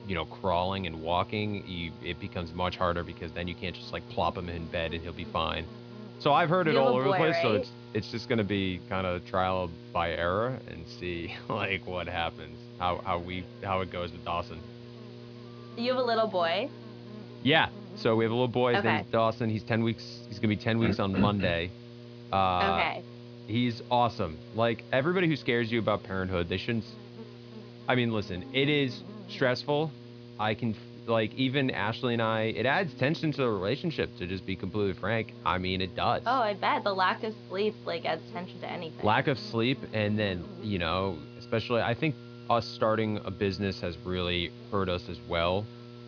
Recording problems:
high frequencies cut off; noticeable; nothing above 5.5 kHz
electrical hum; faint; throughout; 60 Hz, 20 dB below the speech
background music; faint; throughout; 30 dB below the speech
hiss; faint; throughout; 25 dB below the speech

